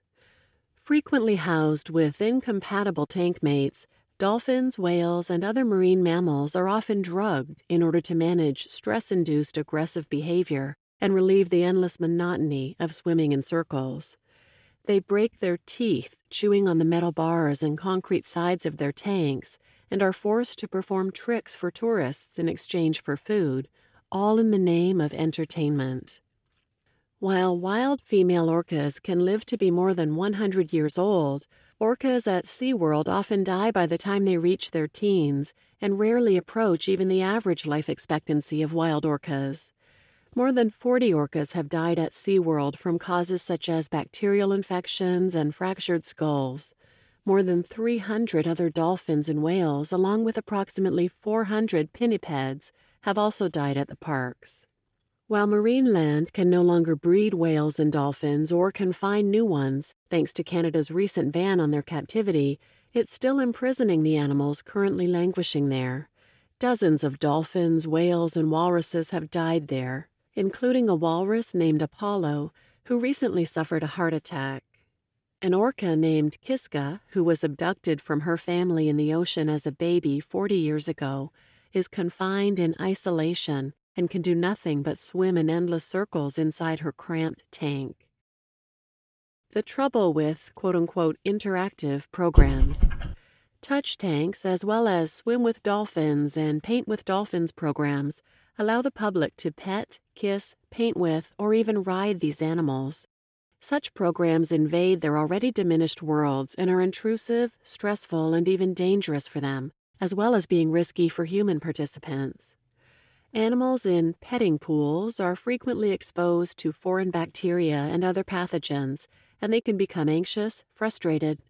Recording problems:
high frequencies cut off; severe; nothing above 4 kHz
dog barking; loud; at 1:32; peak 4 dB above the speech

